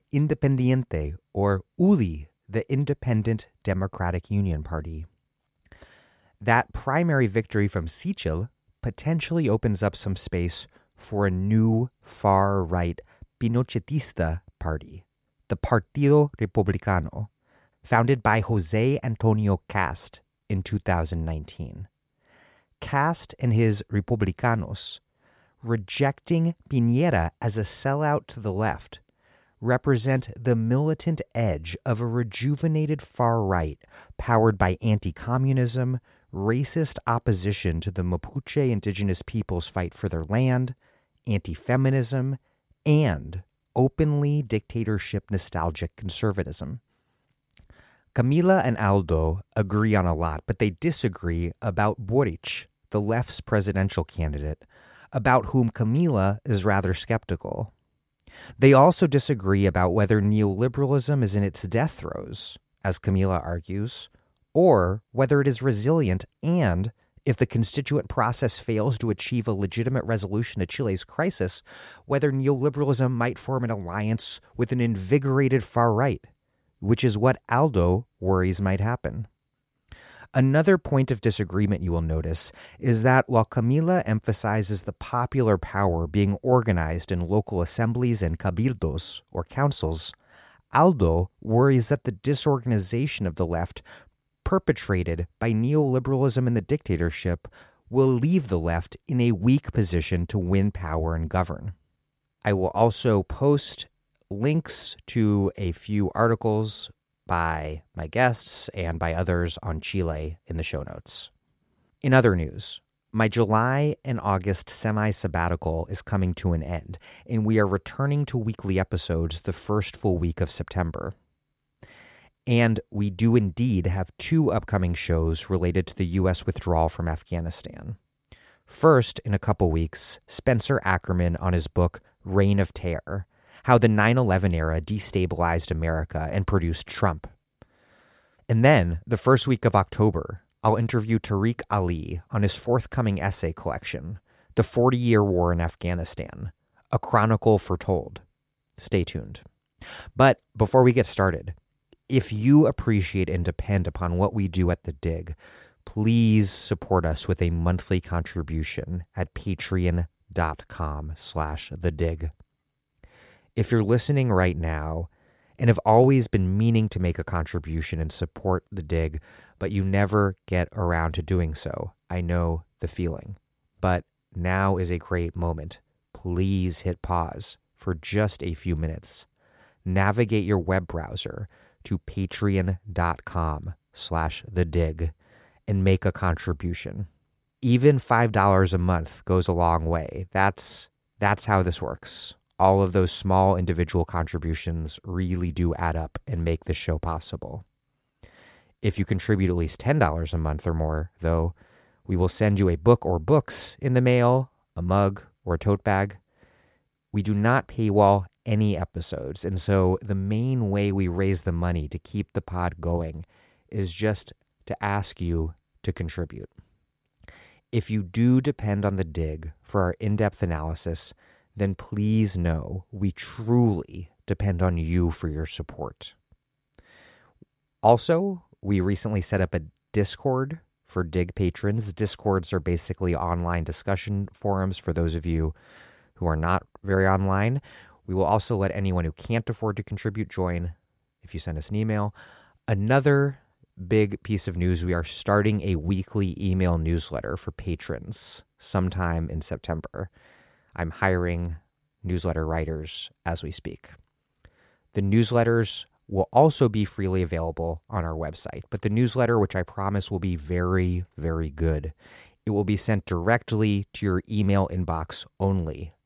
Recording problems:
high frequencies cut off; severe; nothing above 4 kHz

